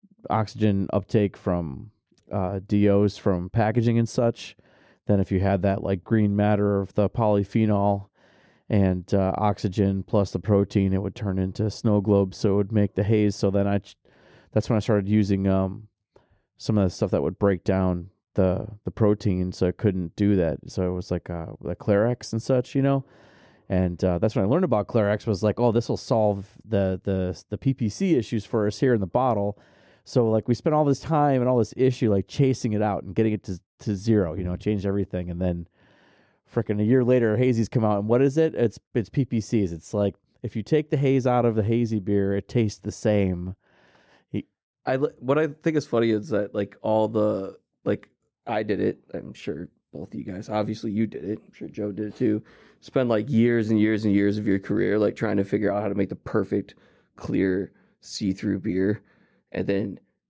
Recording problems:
high frequencies cut off; noticeable; nothing above 8 kHz
muffled; very slightly; fading above 1.5 kHz

